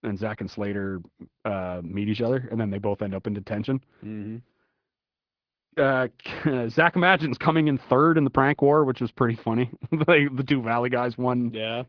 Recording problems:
high frequencies cut off; noticeable; nothing above 5.5 kHz
garbled, watery; slightly

